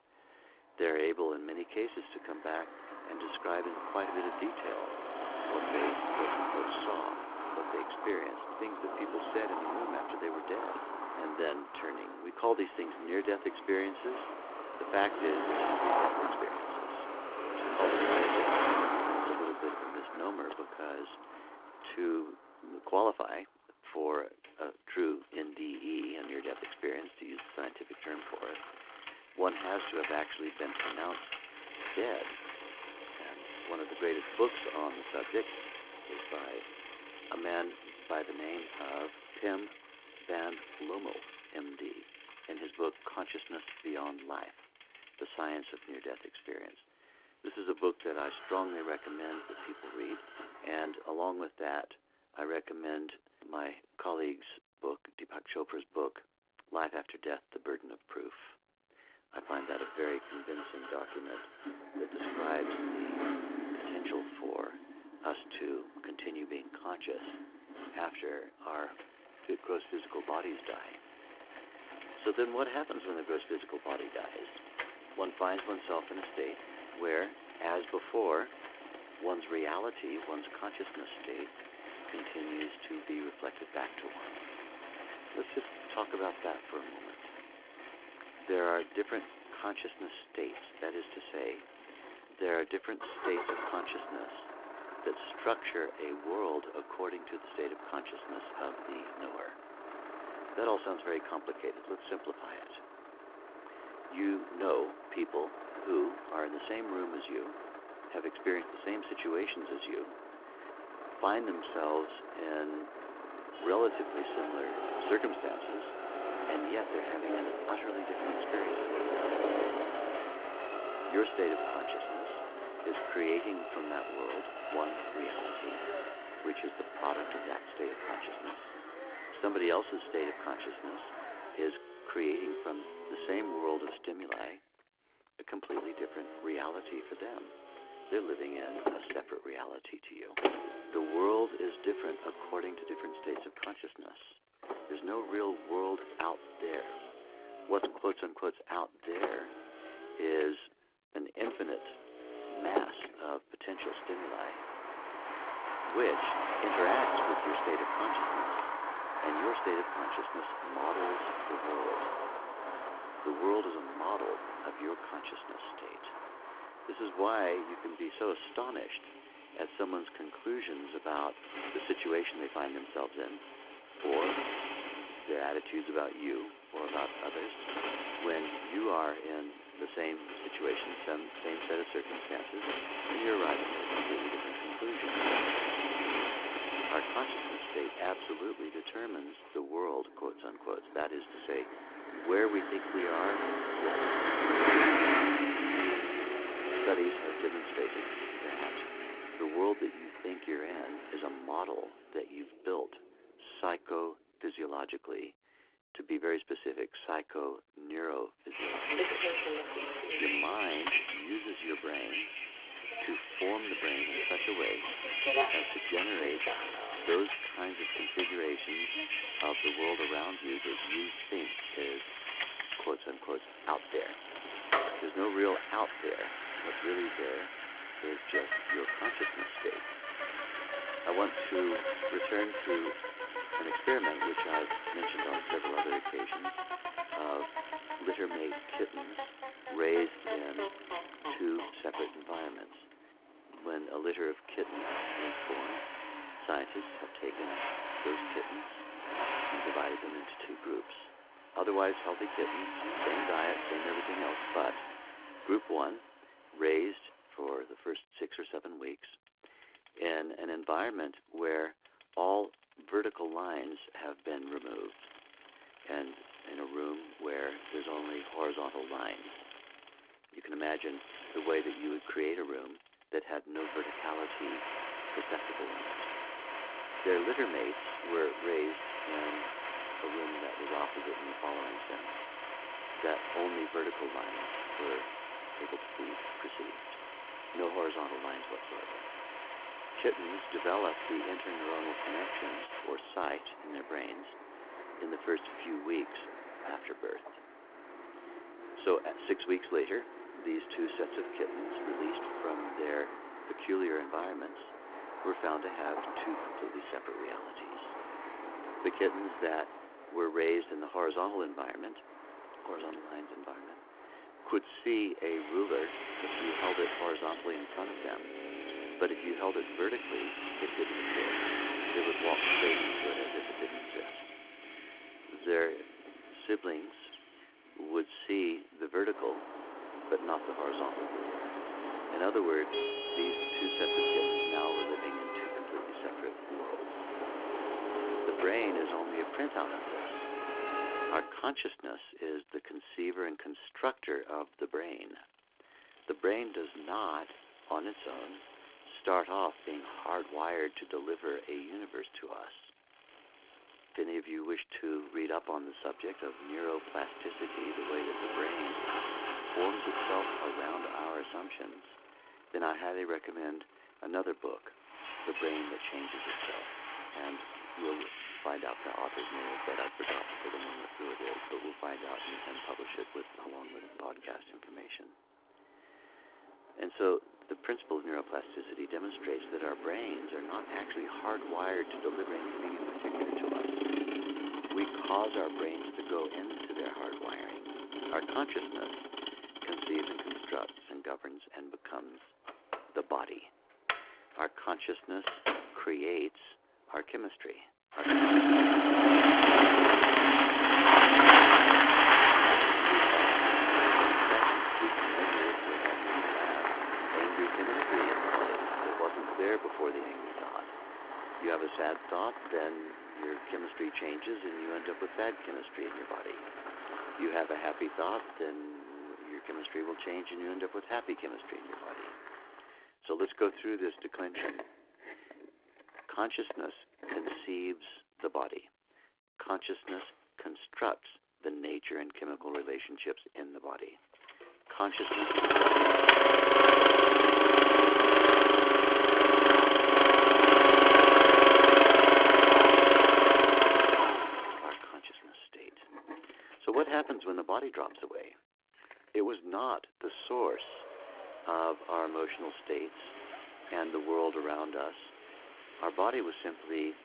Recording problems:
phone-call audio
traffic noise; very loud; throughout; 7 dB above the speech

